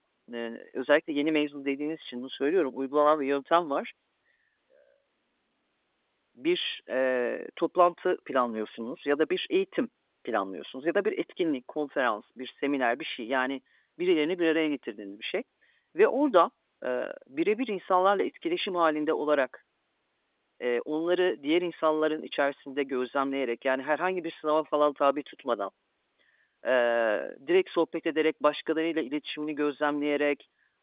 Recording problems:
phone-call audio

